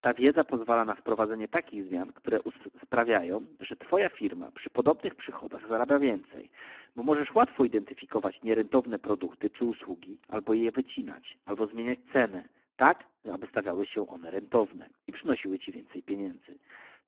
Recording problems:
phone-call audio; poor line

